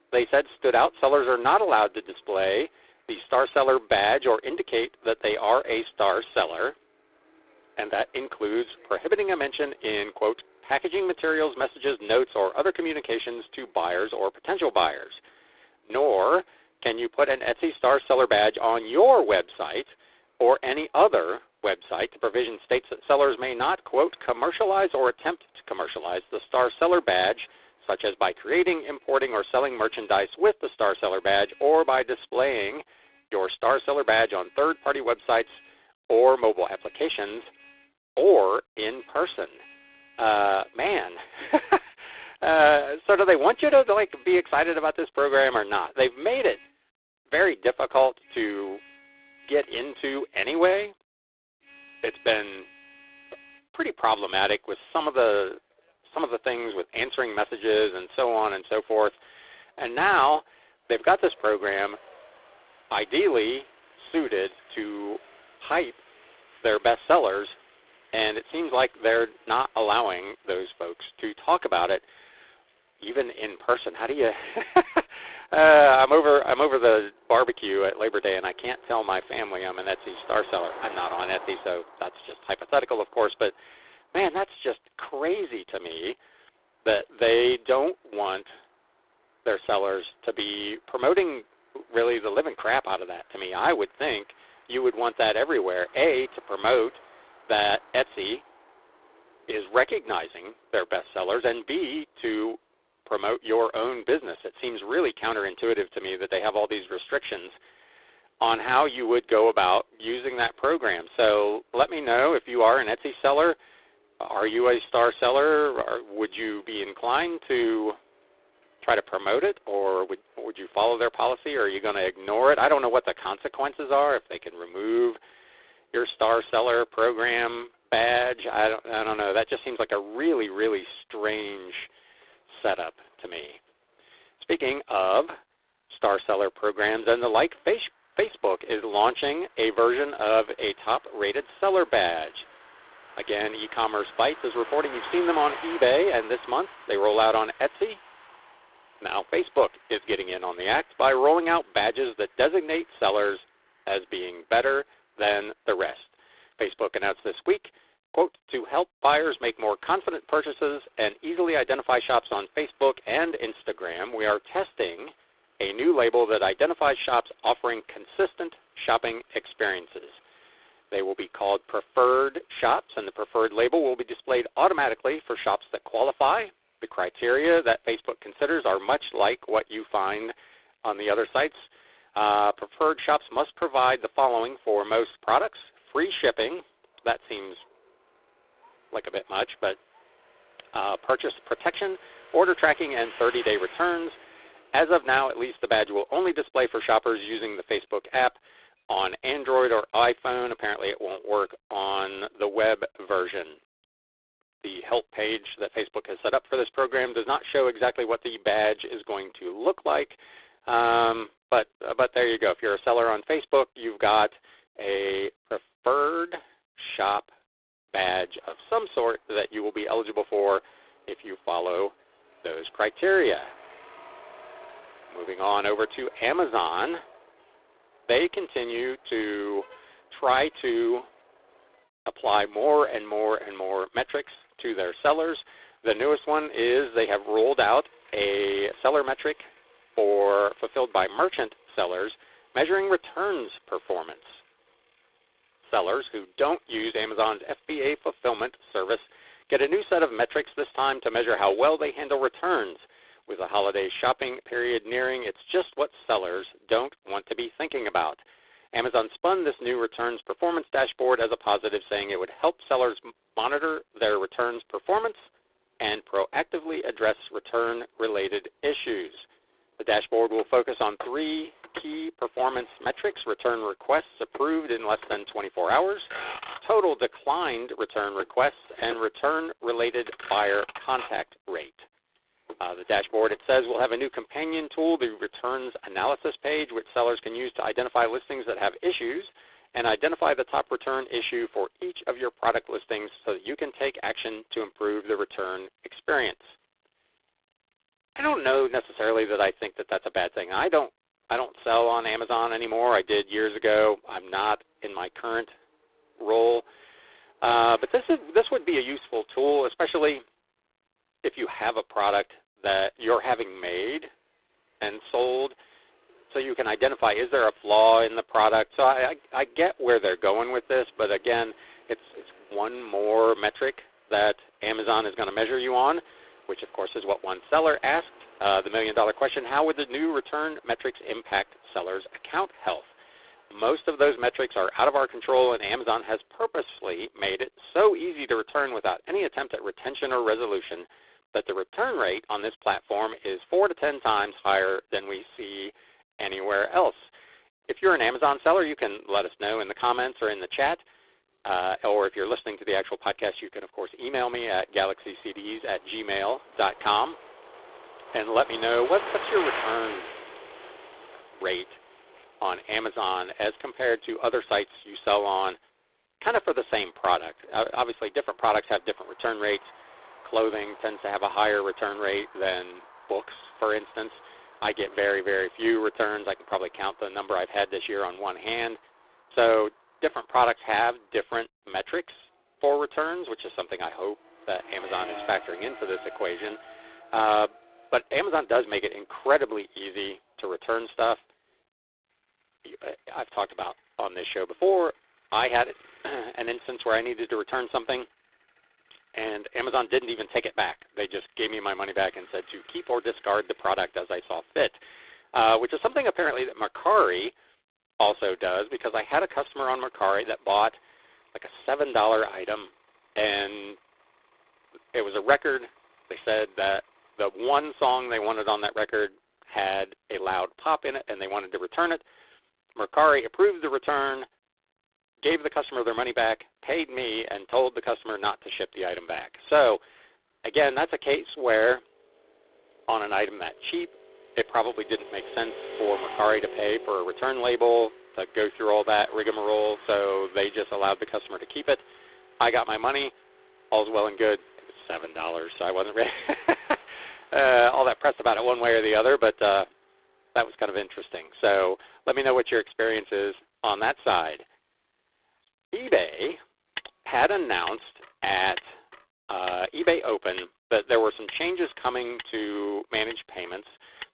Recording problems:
phone-call audio; poor line; nothing above 3.5 kHz
traffic noise; faint; throughout; 20 dB below the speech

